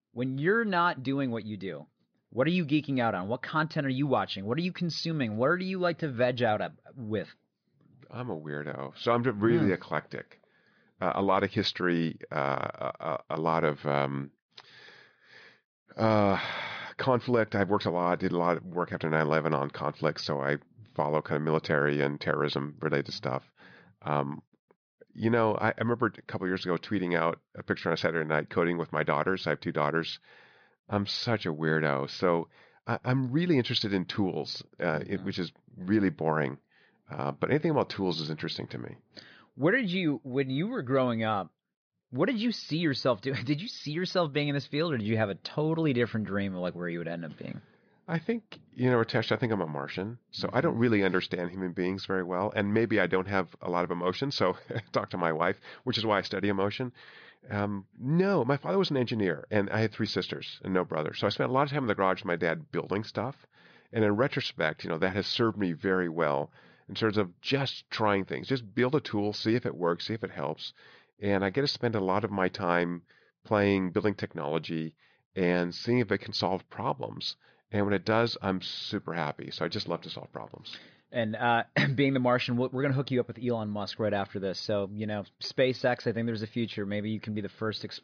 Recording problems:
high frequencies cut off; noticeable; nothing above 5.5 kHz

